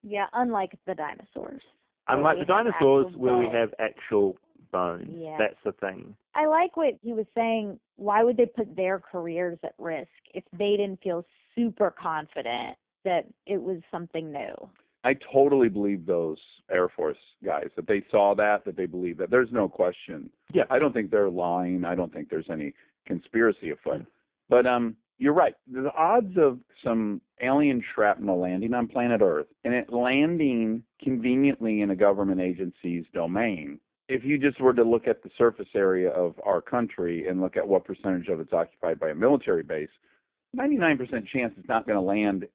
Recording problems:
phone-call audio; poor line

